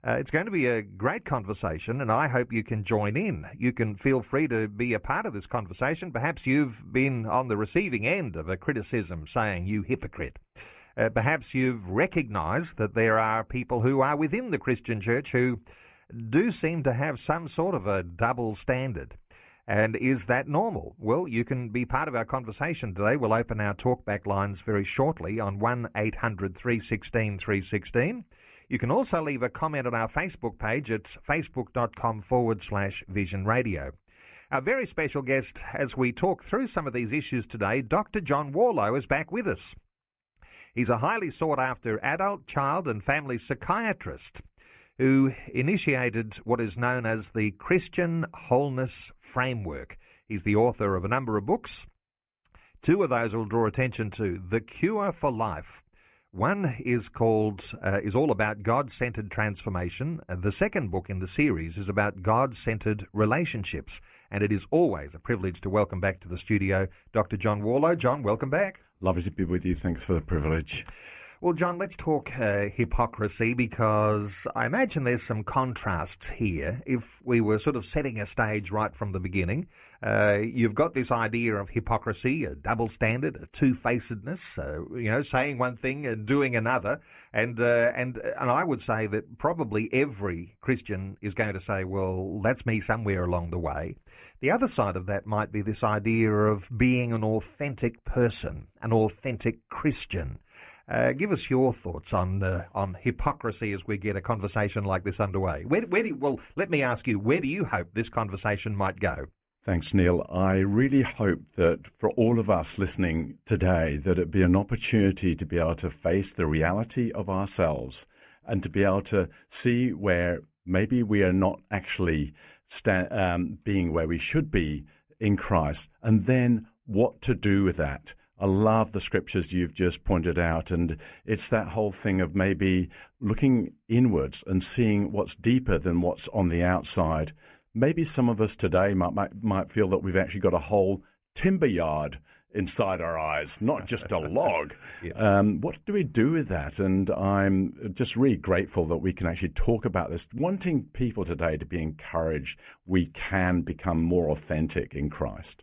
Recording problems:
high frequencies cut off; severe; nothing above 4 kHz
muffled; very slightly; fading above 2.5 kHz

